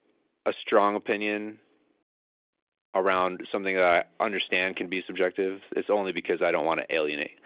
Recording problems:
phone-call audio

